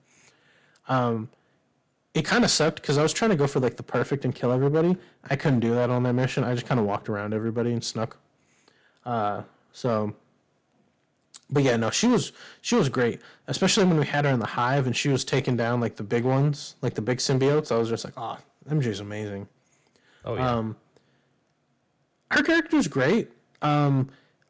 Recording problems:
high frequencies cut off; noticeable; nothing above 8 kHz
distortion; slight; 5% of the sound clipped

